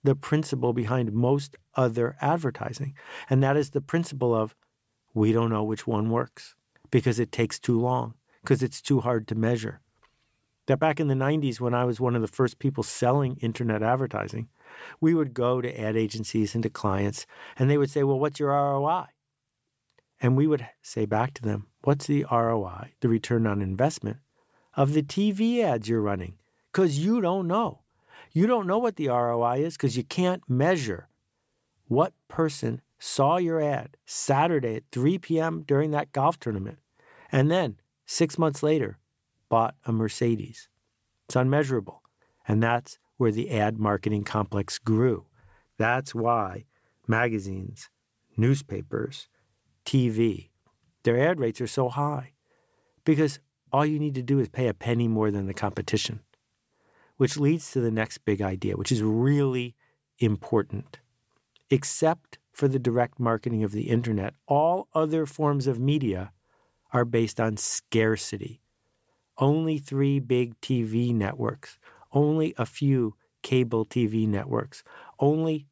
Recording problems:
high frequencies cut off; noticeable; nothing above 8 kHz

